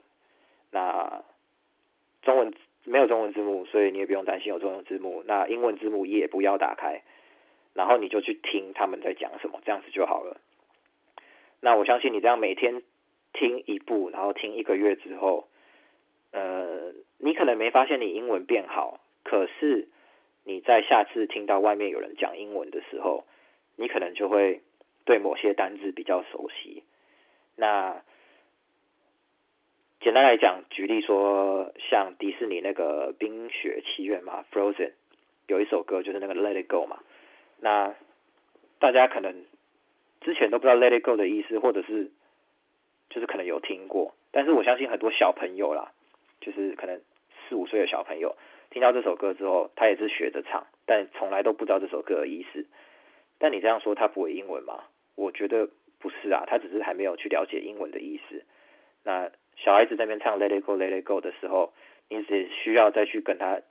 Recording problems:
phone-call audio; nothing above 3.5 kHz
distortion; slight; 2% of the sound clipped

